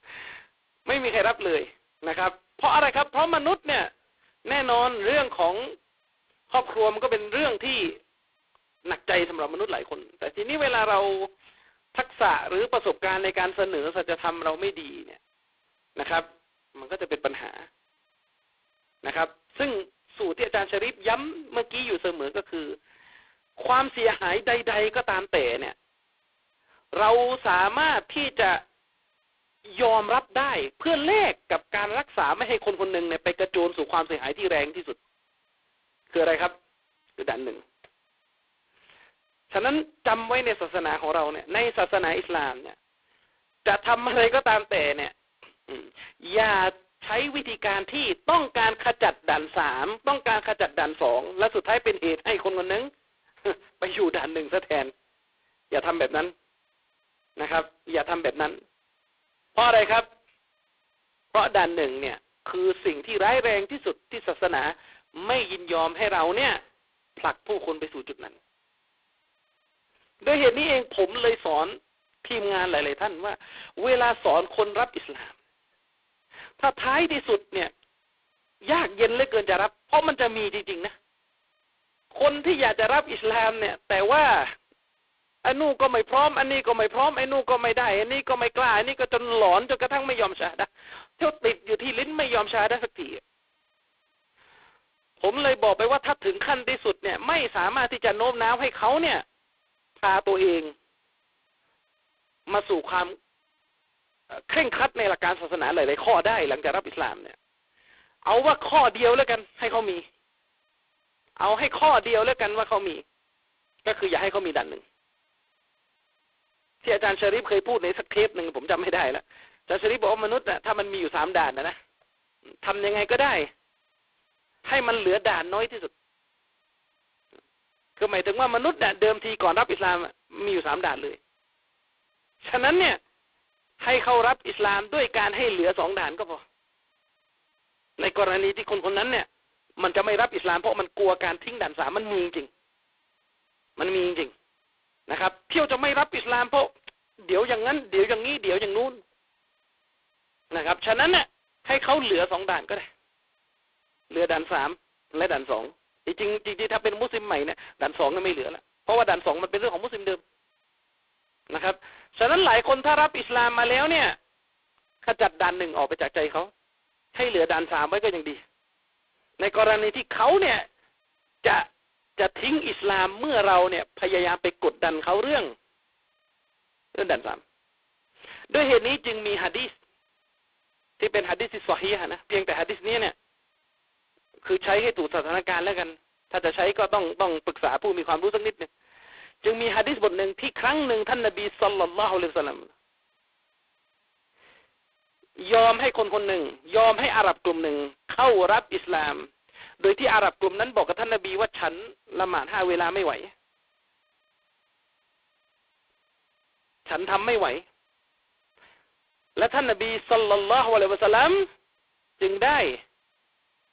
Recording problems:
phone-call audio; poor line; nothing above 4 kHz

